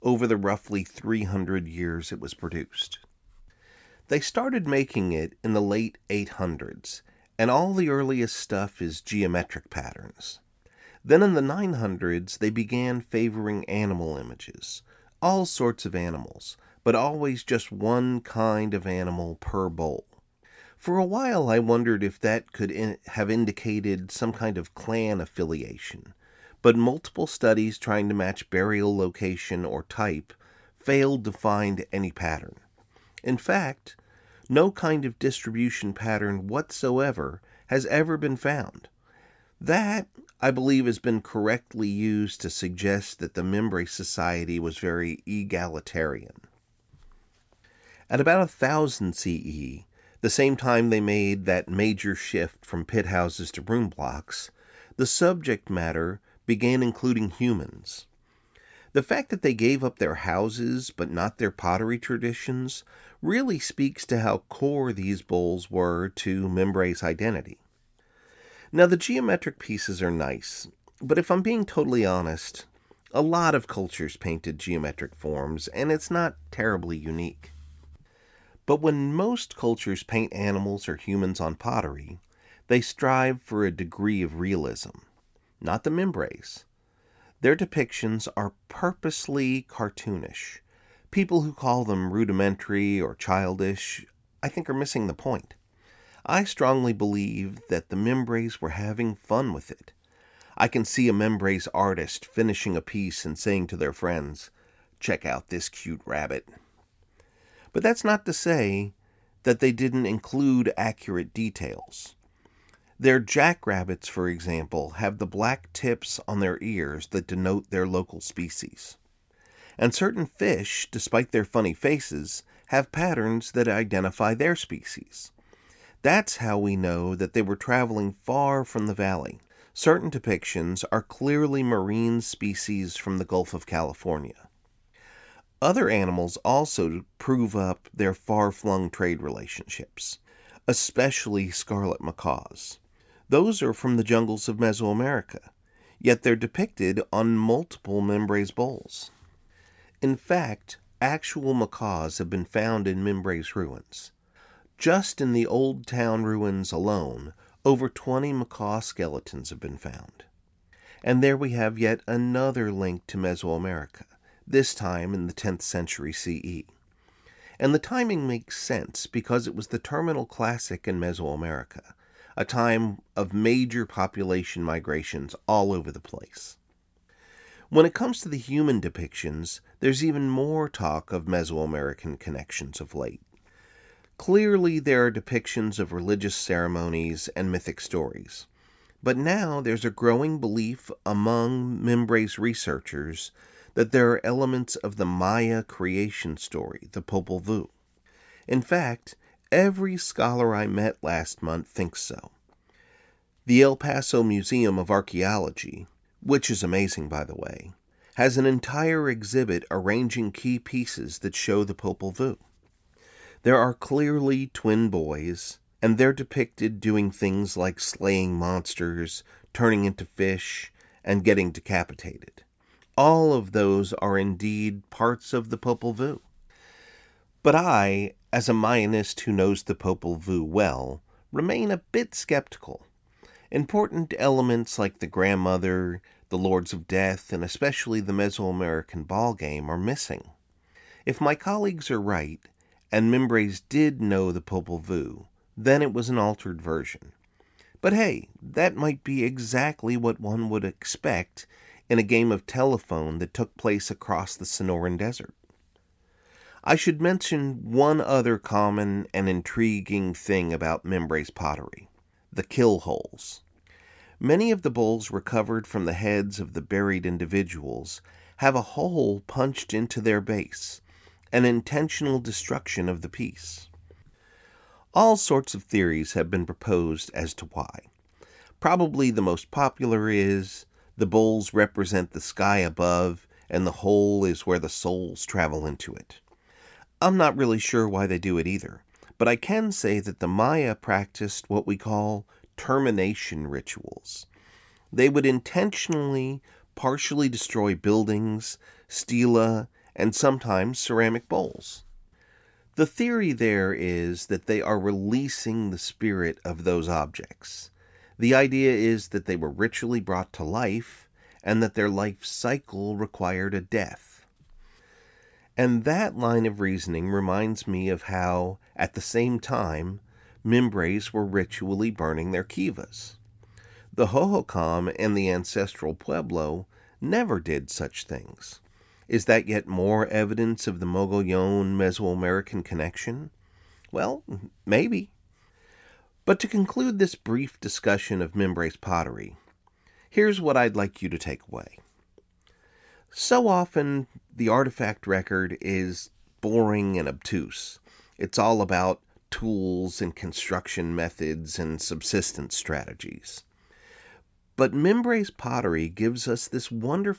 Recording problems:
high frequencies cut off; noticeable; nothing above 8 kHz

